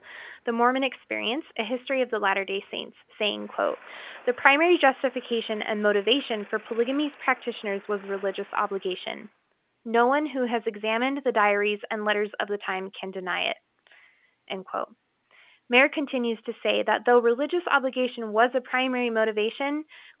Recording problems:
phone-call audio; nothing above 3.5 kHz
traffic noise; faint; until 9 s; 25 dB below the speech

